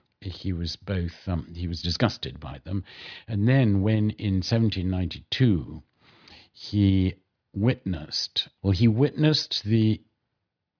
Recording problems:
high frequencies cut off; noticeable; nothing above 5.5 kHz

